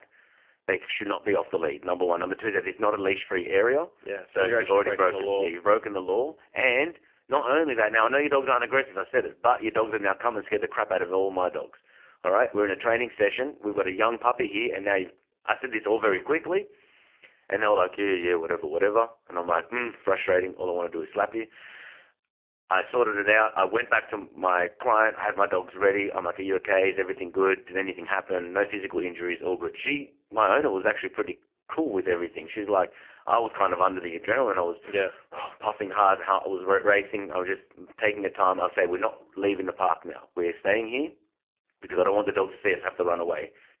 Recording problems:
phone-call audio; poor line; nothing above 3 kHz

